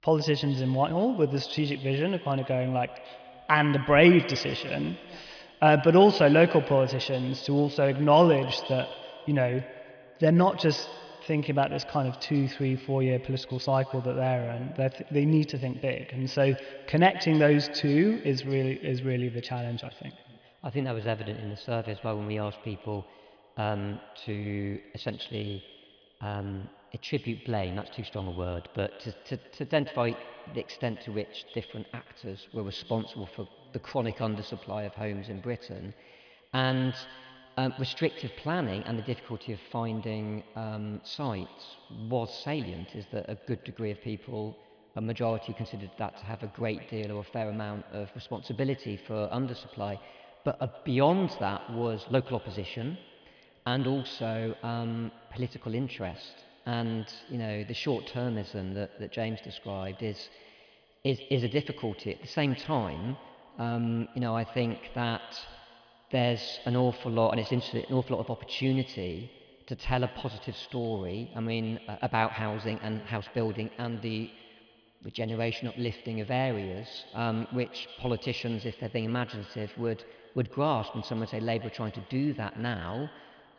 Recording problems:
echo of what is said; noticeable; throughout; 130 ms later, 15 dB below the speech
high frequencies cut off; noticeable; nothing above 5.5 kHz

